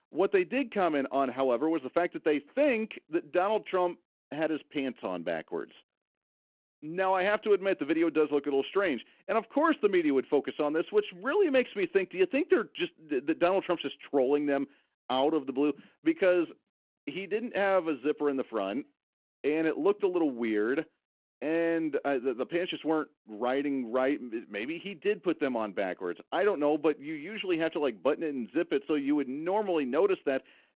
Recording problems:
phone-call audio

